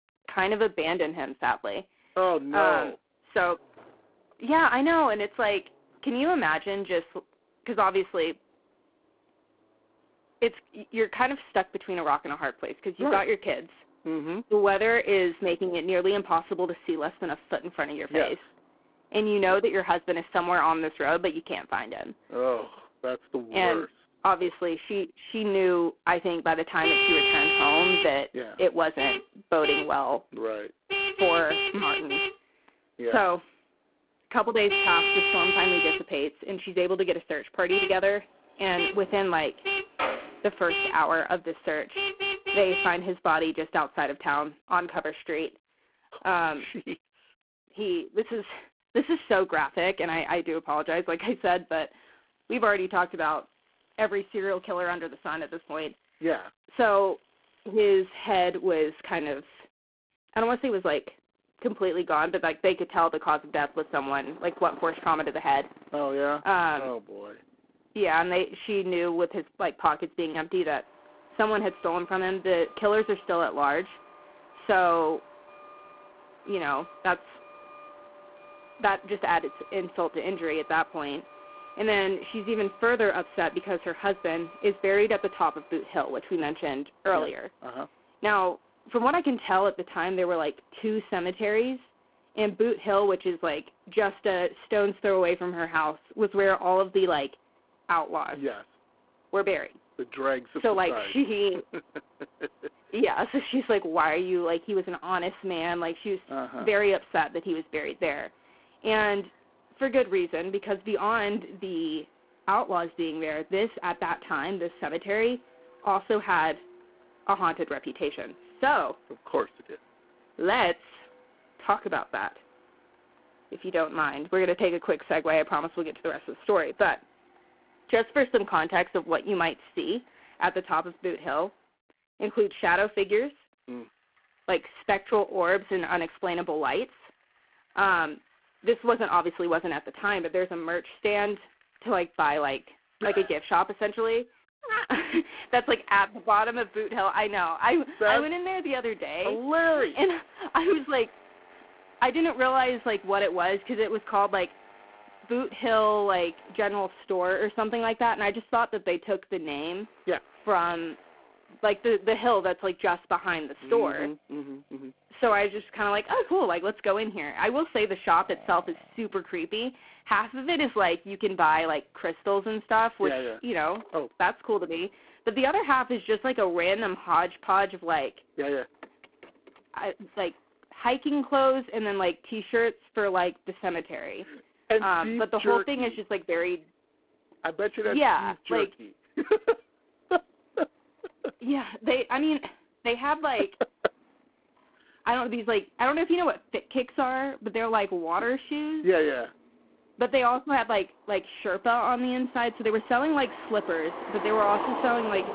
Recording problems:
phone-call audio; poor line; nothing above 3.5 kHz
traffic noise; loud; throughout; as loud as the speech
jangling keys; noticeable; from 39 to 40 s; peak 3 dB below the speech

